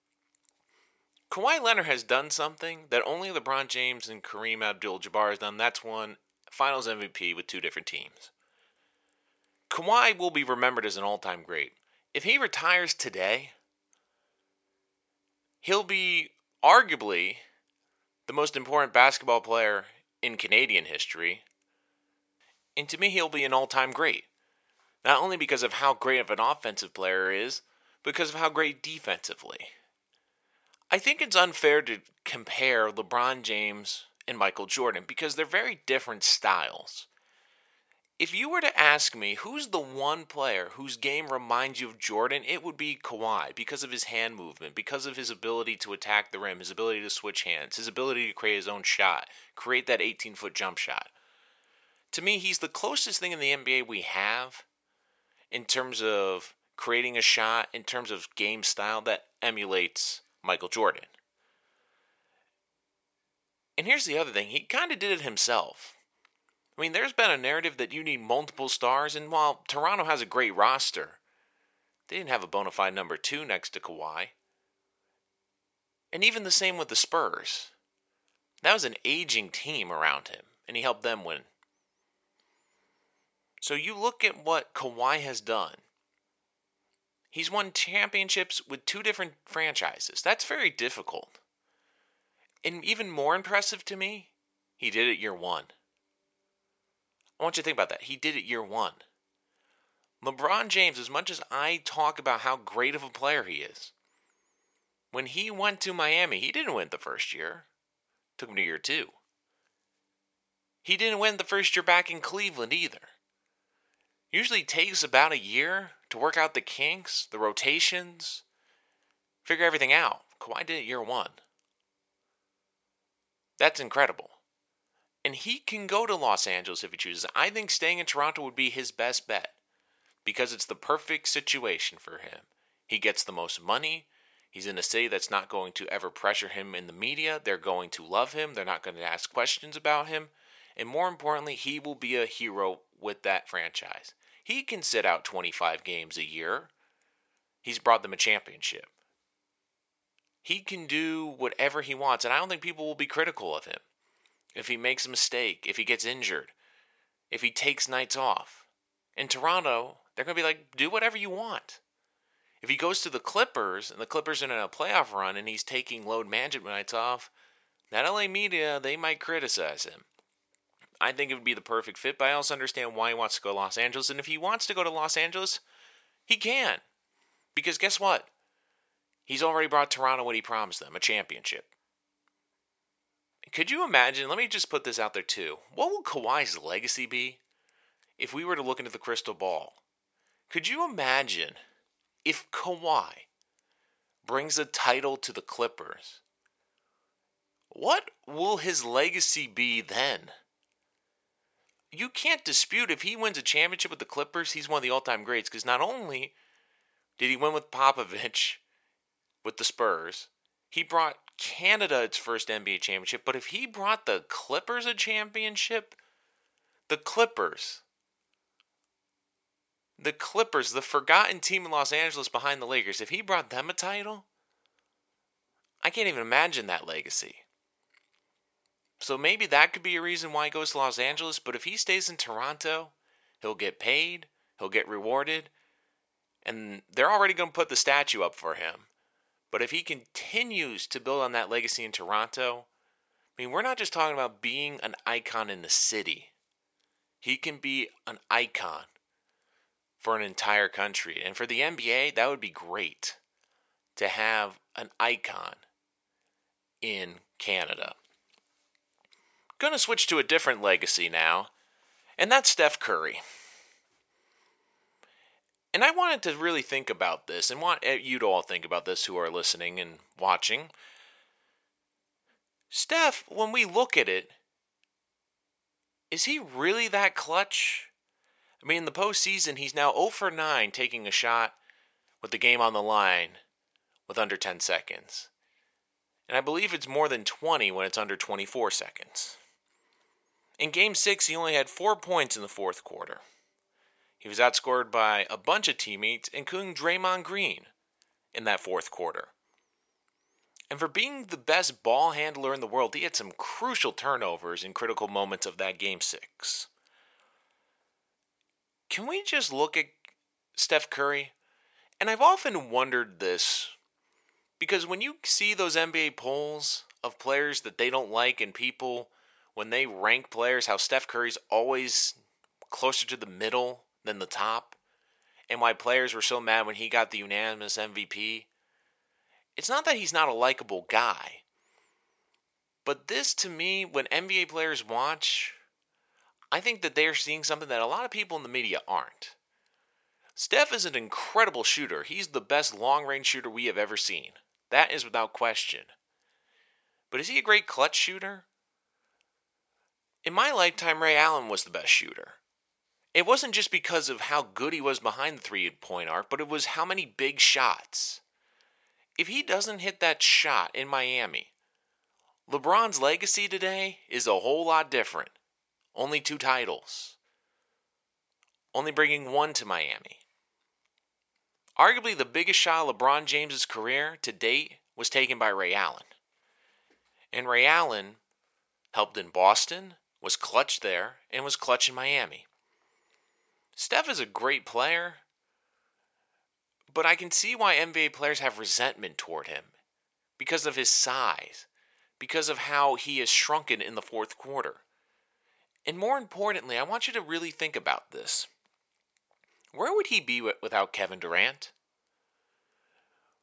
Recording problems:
thin; very; fading below 600 Hz
high frequencies cut off; noticeable; nothing above 8 kHz

